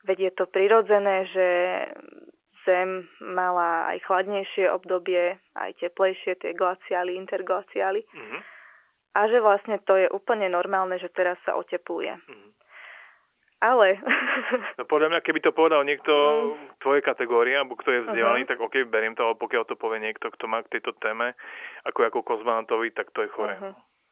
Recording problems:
phone-call audio; nothing above 3 kHz

